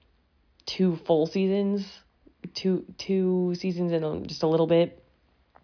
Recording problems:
high frequencies cut off; noticeable; nothing above 5.5 kHz

